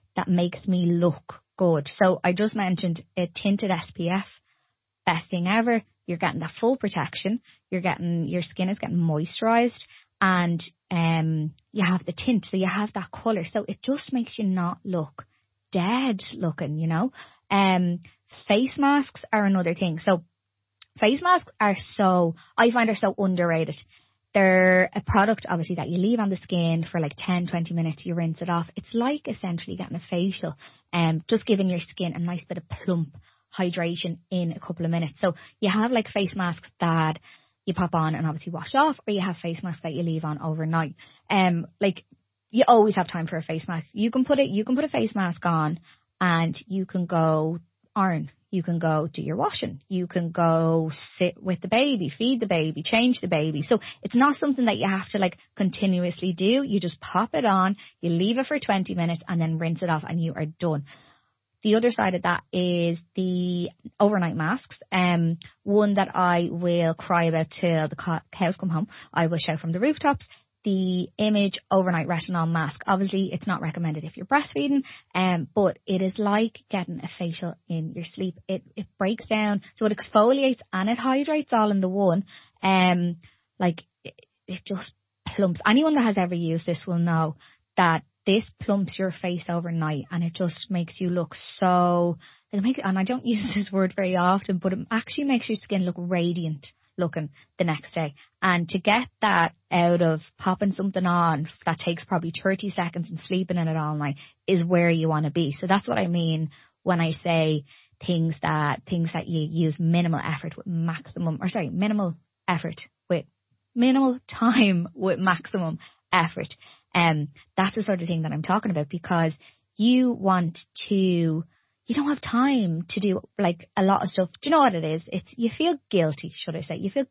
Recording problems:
high frequencies cut off; severe; nothing above 4 kHz
garbled, watery; slightly

